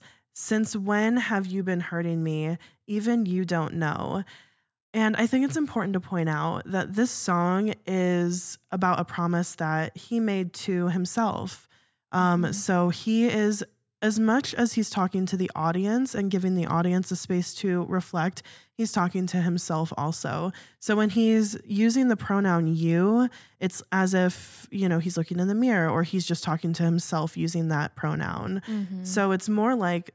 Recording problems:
high frequencies cut off; noticeable; nothing above 8 kHz

